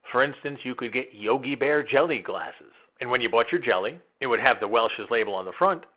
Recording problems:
phone-call audio

